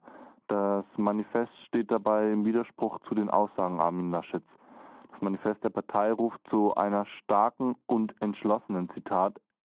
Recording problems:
phone-call audio; nothing above 3.5 kHz
muffled; very slightly; fading above 2.5 kHz

